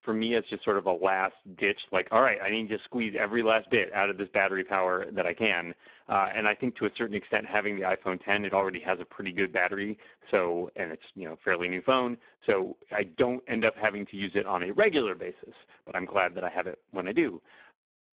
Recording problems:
phone-call audio; poor line

